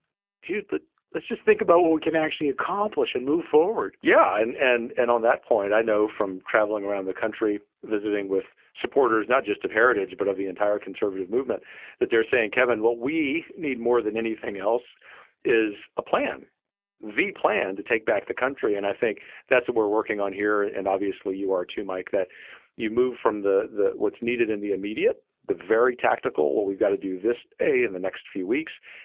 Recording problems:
phone-call audio; poor line

